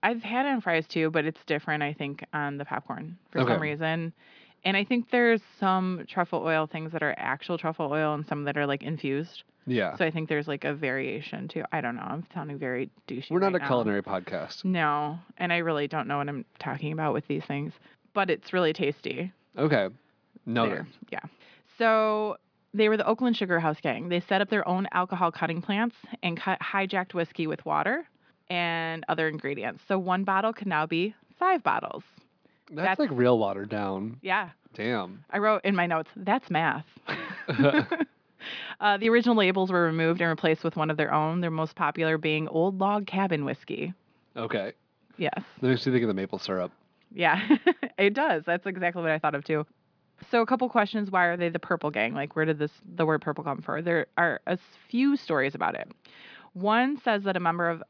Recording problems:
high frequencies cut off; noticeable; nothing above 5.5 kHz

